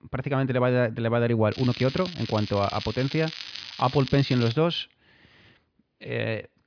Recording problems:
high frequencies cut off; noticeable; nothing above 5.5 kHz
crackling; noticeable; from 1.5 to 4.5 s; 10 dB below the speech

